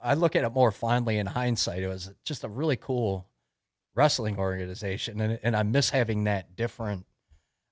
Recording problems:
high frequencies cut off; noticeable; nothing above 8 kHz

